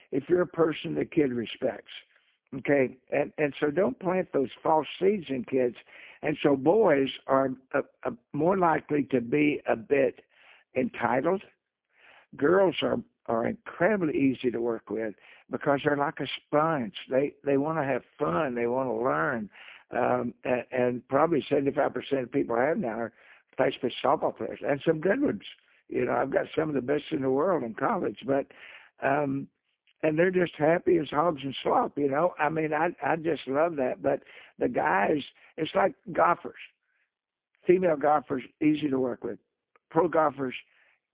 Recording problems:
phone-call audio; poor line; nothing above 3.5 kHz

